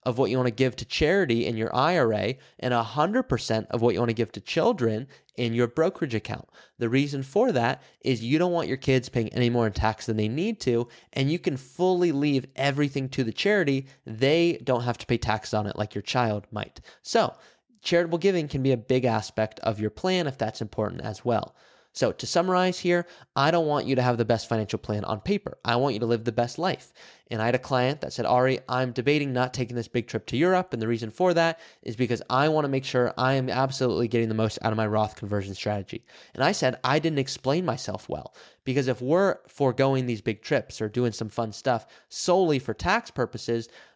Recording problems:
high frequencies cut off; noticeable; nothing above 8 kHz

